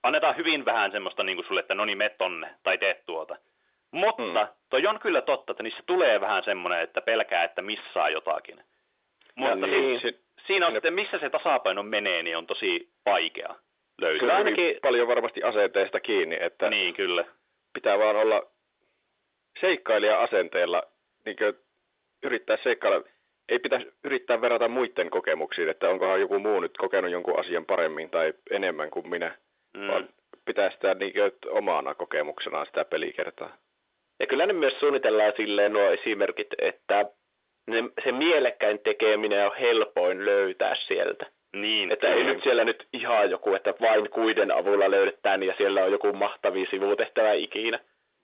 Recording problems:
distortion; heavy; 12% of the sound clipped
phone-call audio

